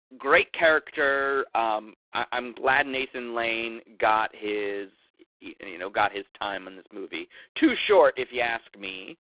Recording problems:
phone-call audio; poor line; nothing above 3.5 kHz

